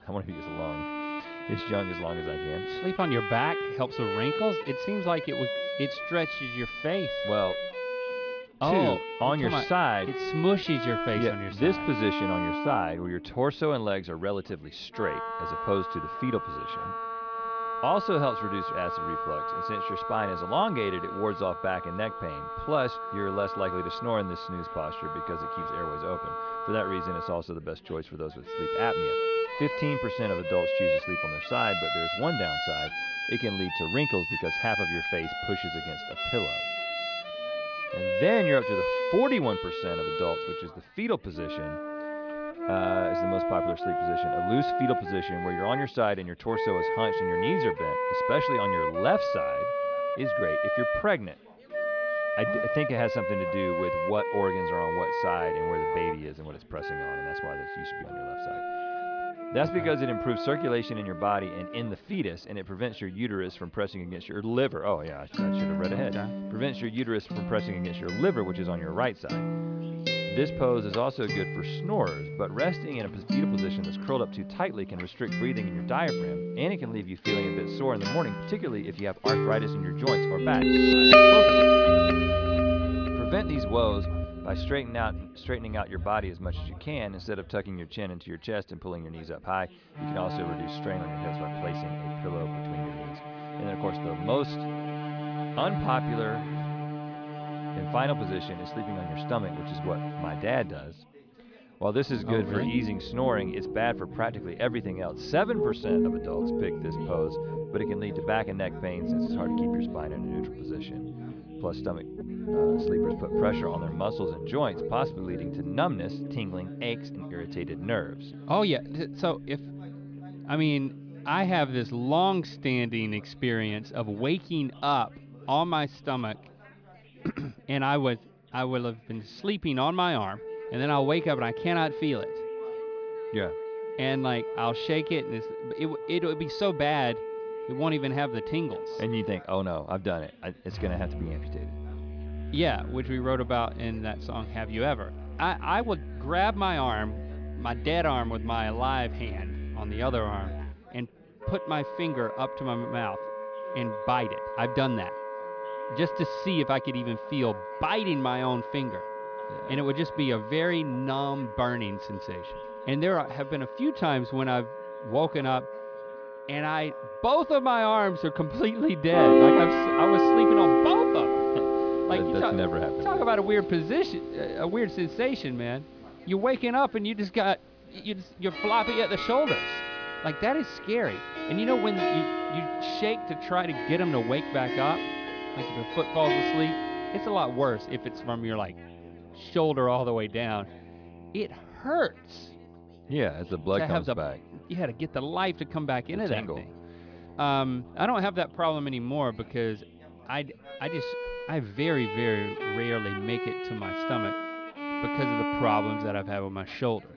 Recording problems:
high frequencies cut off; noticeable; nothing above 5.5 kHz
background music; very loud; throughout; as loud as the speech
background chatter; faint; throughout; 3 voices, 25 dB below the speech

